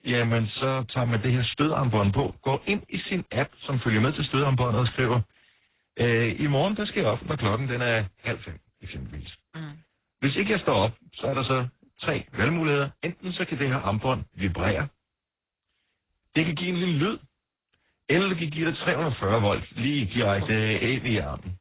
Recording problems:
garbled, watery; badly
high frequencies cut off; severe; nothing above 4 kHz

